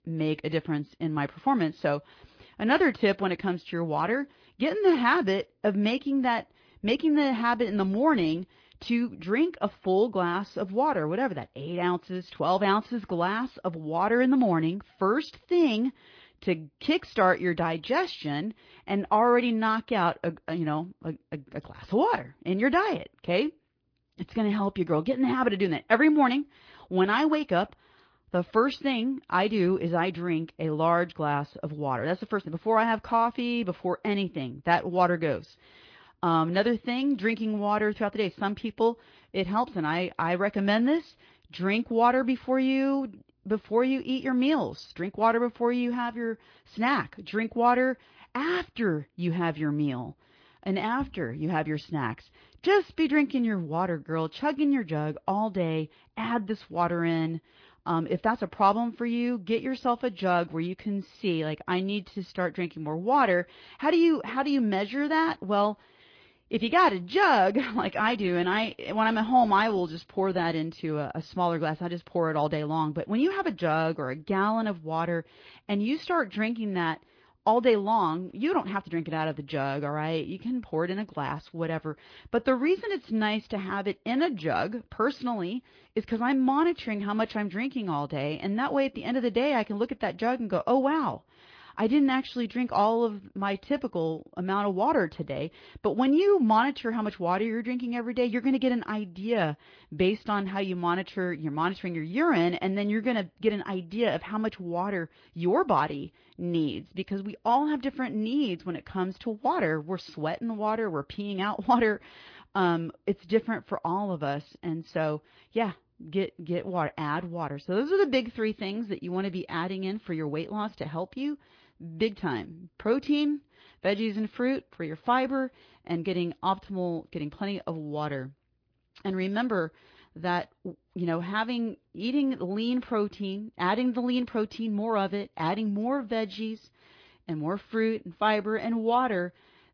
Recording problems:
high frequencies cut off; noticeable; nothing above 5 kHz
garbled, watery; slightly

